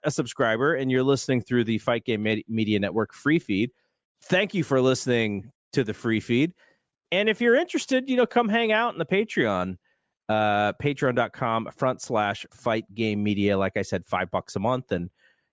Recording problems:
high frequencies cut off; noticeable; nothing above 8 kHz

